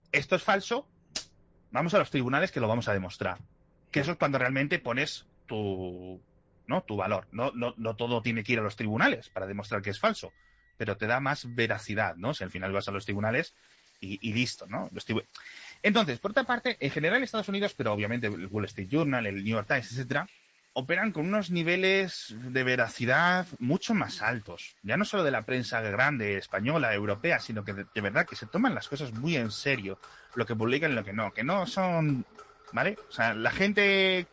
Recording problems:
high frequencies cut off; noticeable; nothing above 7.5 kHz
garbled, watery; slightly
household noises; faint; throughout; 25 dB below the speech

